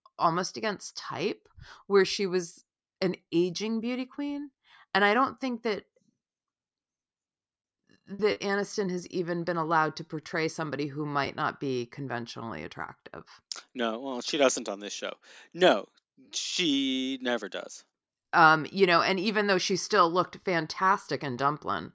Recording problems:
high frequencies cut off; noticeable; nothing above 8 kHz
choppy; occasionally; from 8 to 11 s; 1% of the speech affected

